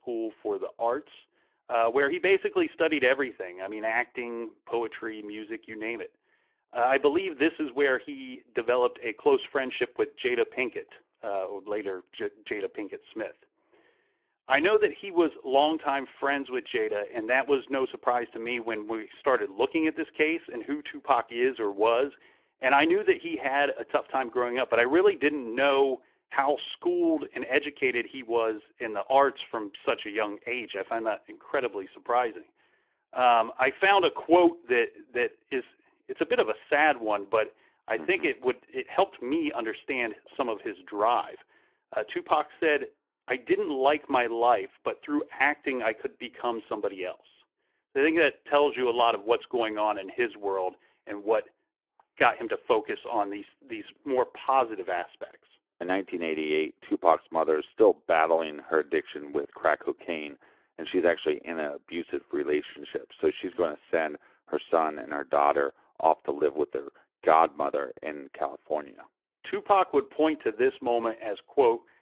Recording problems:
phone-call audio

